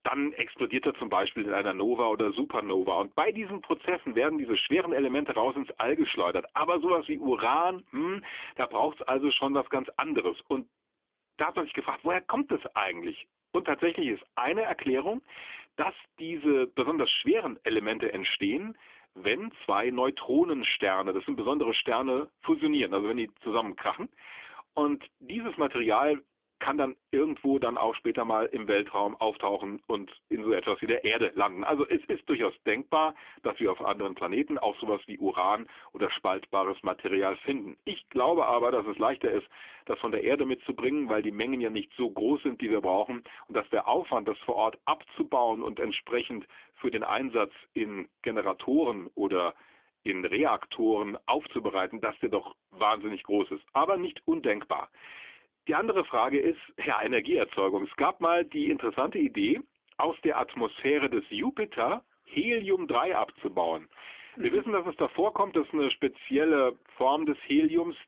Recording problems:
phone-call audio; nothing above 3.5 kHz

